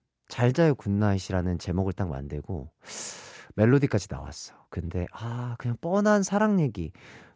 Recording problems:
high frequencies cut off; noticeable; nothing above 8 kHz

